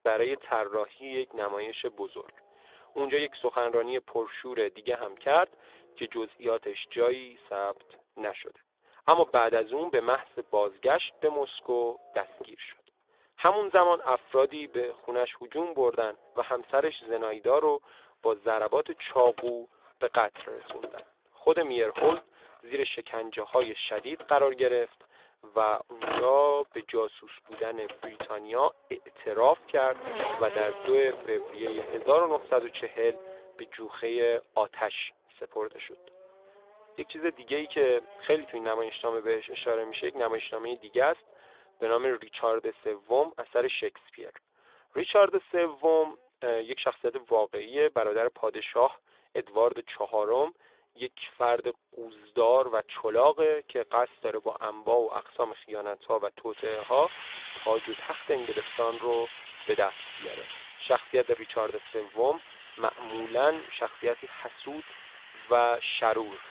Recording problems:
phone-call audio
traffic noise; noticeable; throughout; 15 dB below the speech

